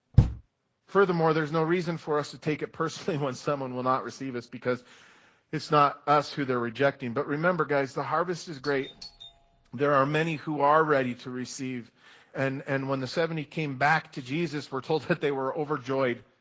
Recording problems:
garbled, watery; slightly; nothing above 7.5 kHz
high frequencies cut off; slight
door banging; loud; at the start; peak 3 dB above the speech
doorbell; faint; at 8.5 s; peak 15 dB below the speech

